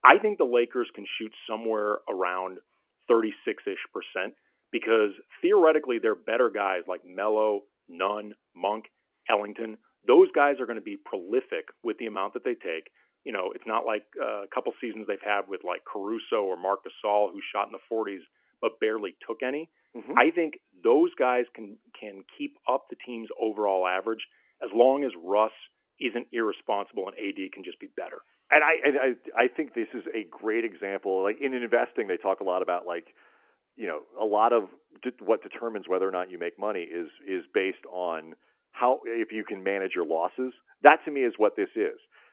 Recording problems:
phone-call audio

